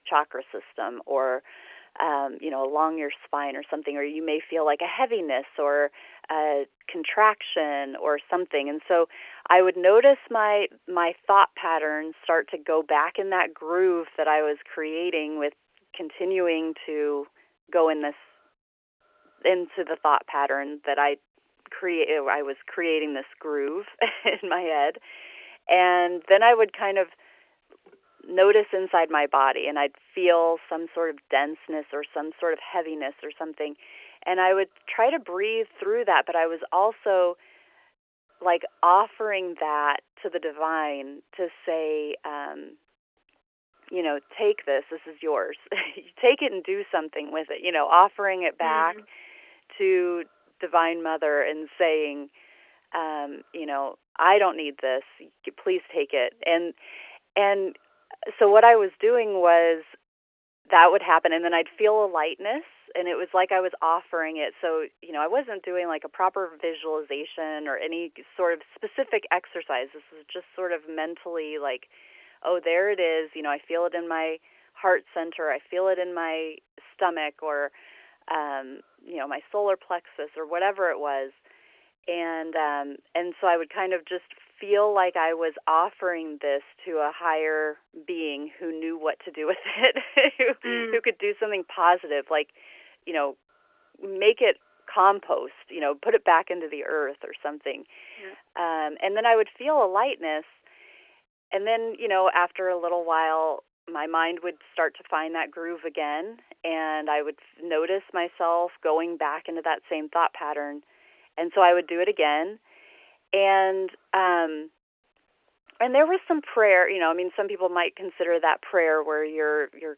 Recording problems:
phone-call audio

